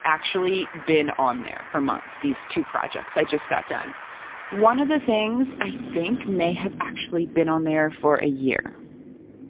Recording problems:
phone-call audio; poor line
traffic noise; noticeable; throughout; 15 dB below the speech

